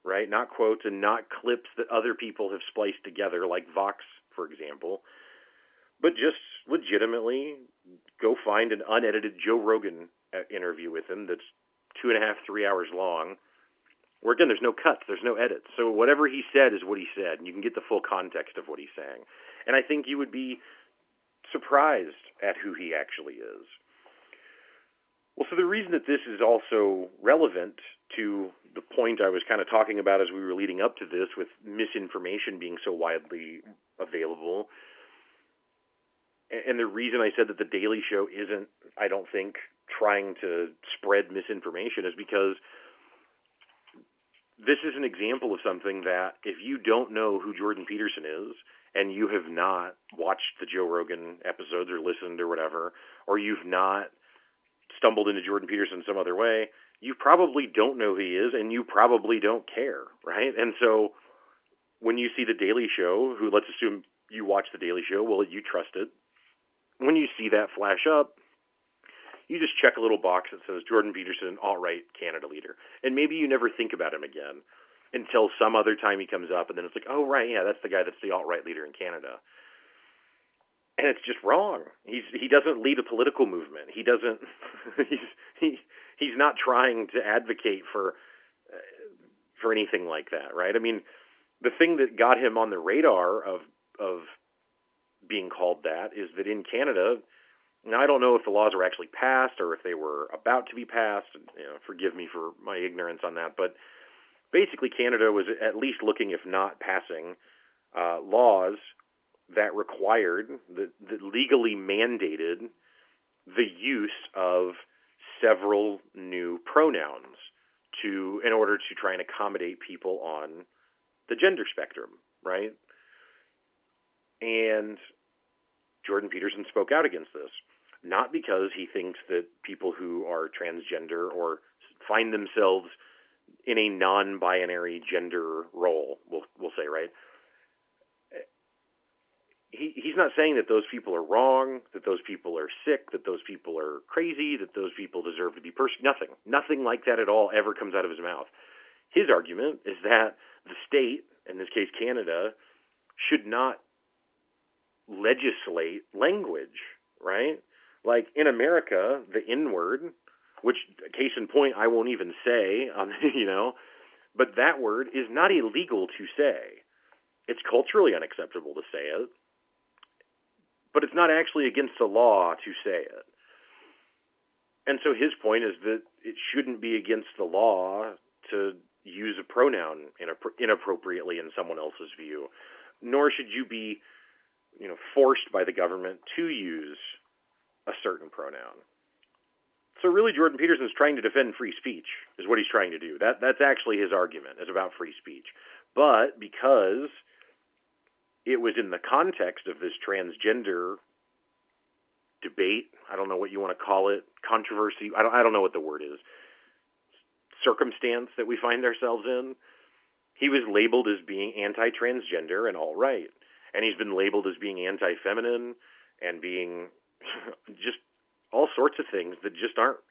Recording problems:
phone-call audio; nothing above 3 kHz

